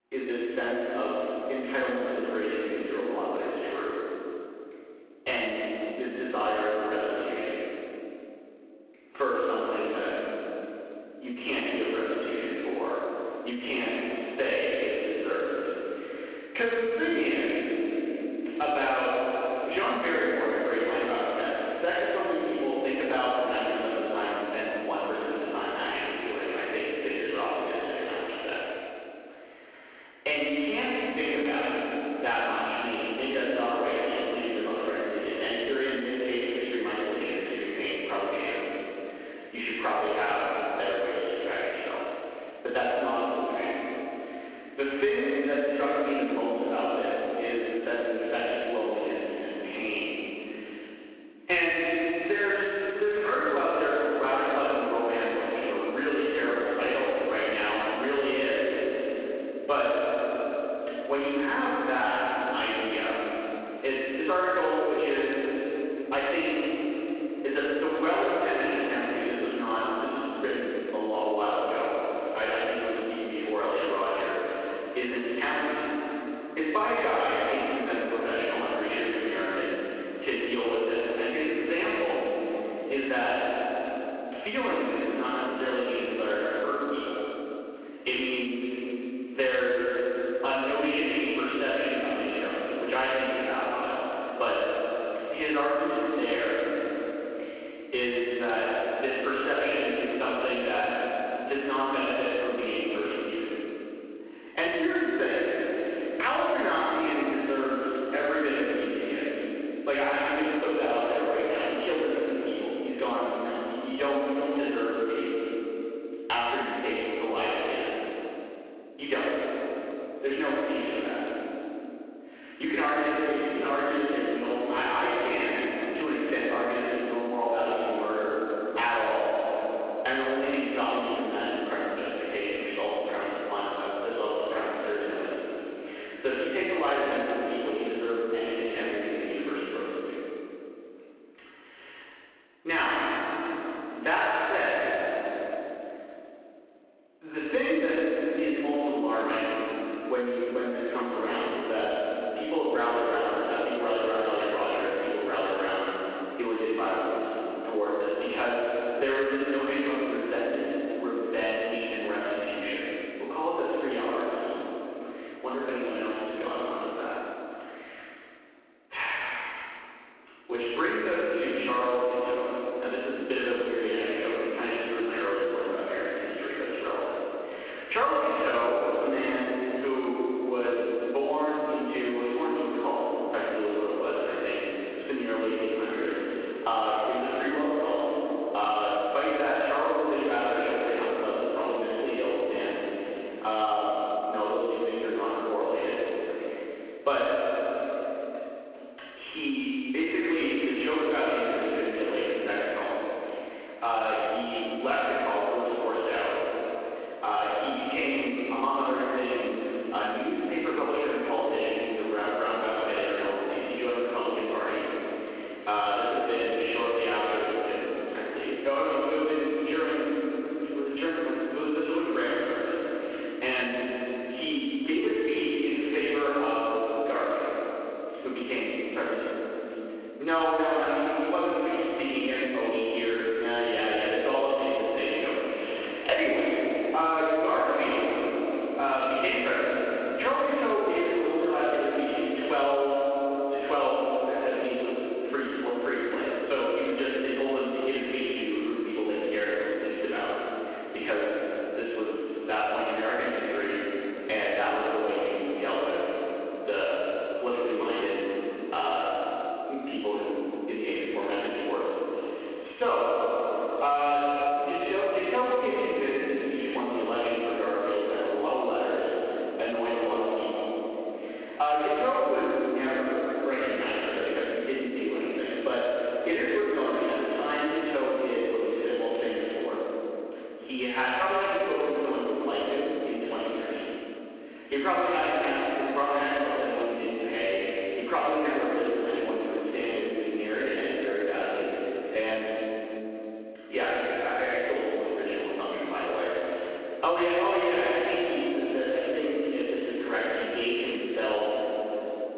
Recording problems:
phone-call audio; poor line
room echo; strong; dies away in 2.6 s
off-mic speech; far
squashed, flat; somewhat

